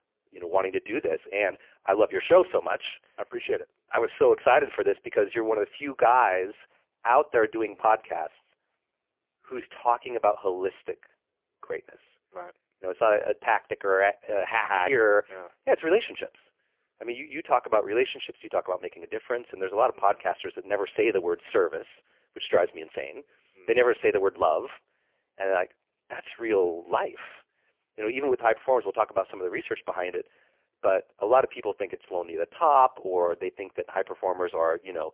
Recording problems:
phone-call audio; poor line; nothing above 3 kHz

